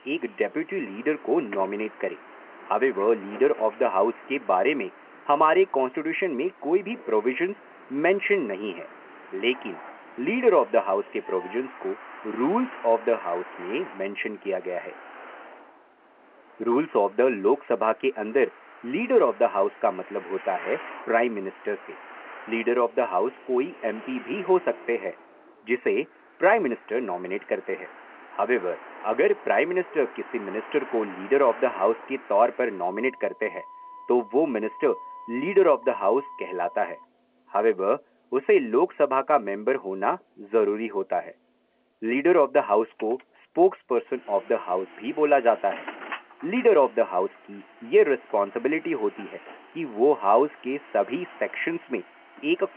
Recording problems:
phone-call audio
traffic noise; noticeable; throughout; 20 dB below the speech

